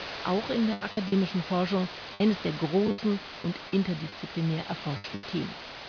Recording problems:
high frequencies cut off; noticeable; nothing above 5.5 kHz
hiss; loud; throughout; 9 dB below the speech
choppy; very; at 0.5 s and from 3 to 5 s; 14% of the speech affected

